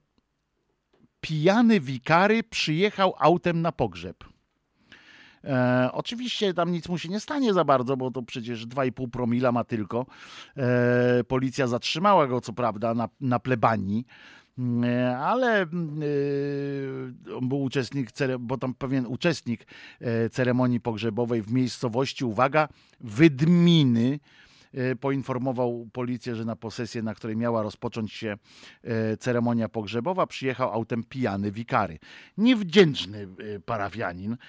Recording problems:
high frequencies cut off; noticeable; nothing above 8 kHz

